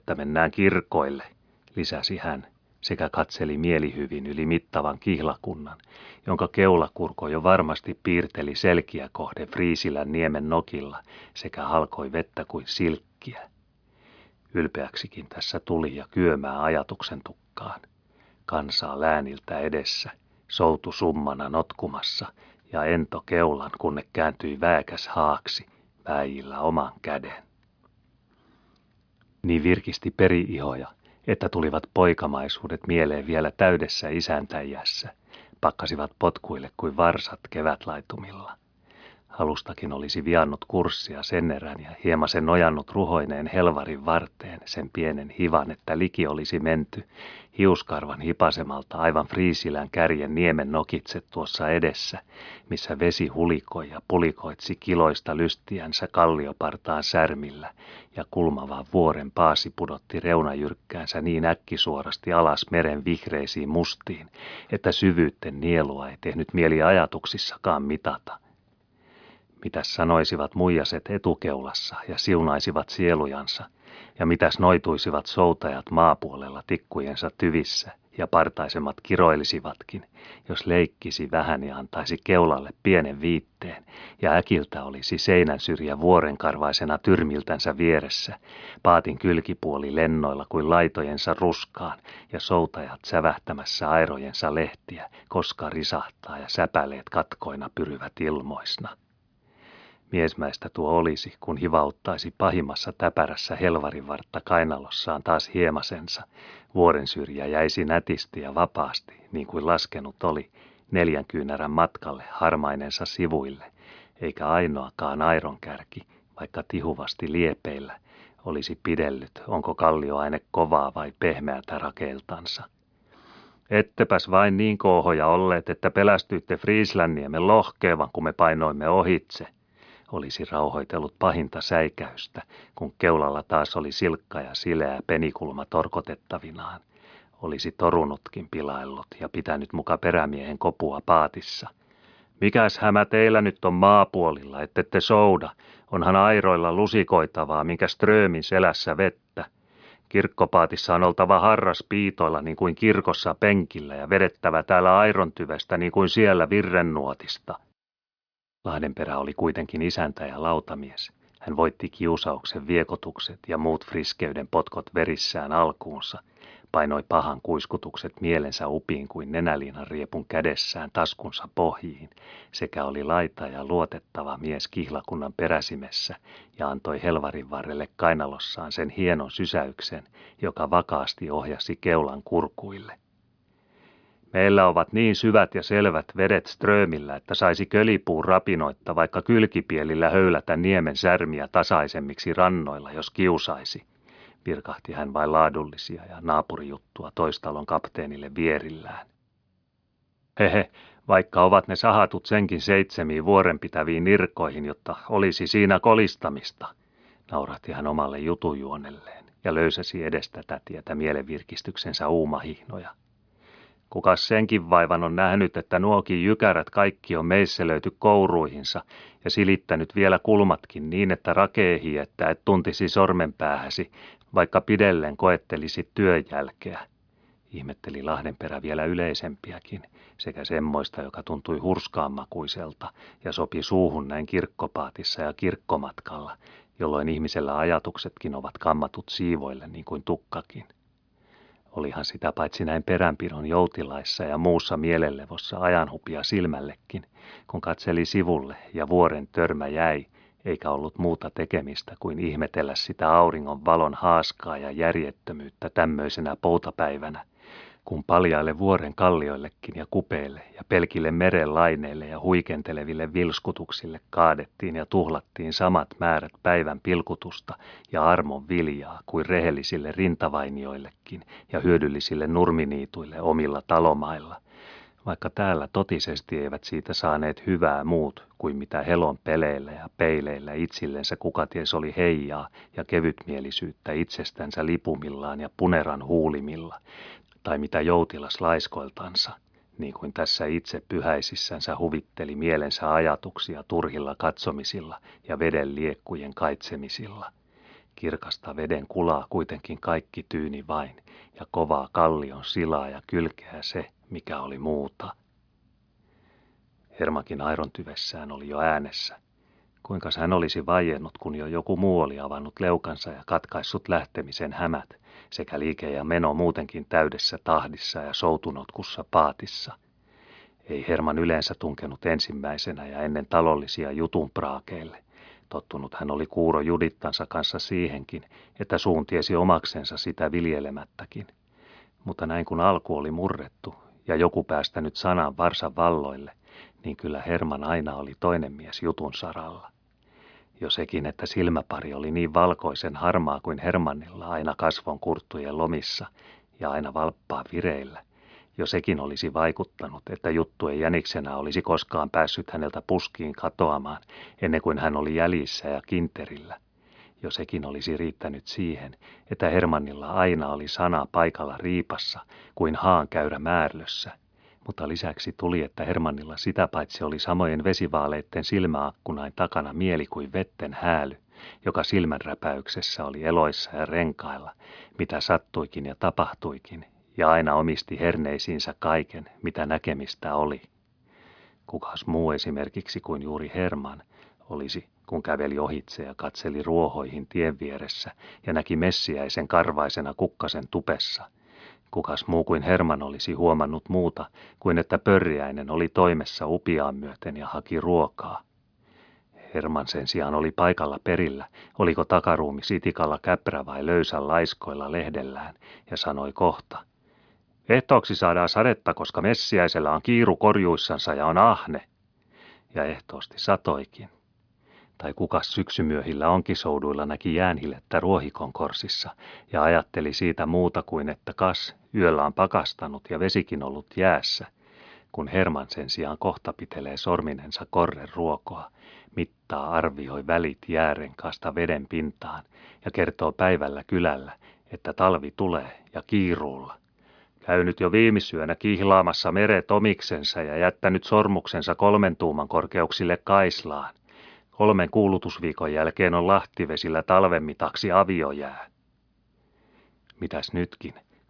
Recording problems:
high frequencies cut off; noticeable; nothing above 5.5 kHz

